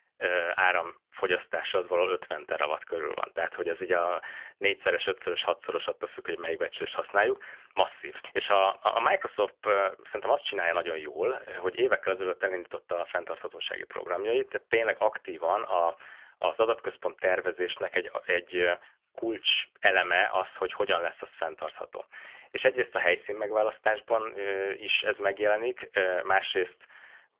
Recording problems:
phone-call audio; nothing above 3 kHz

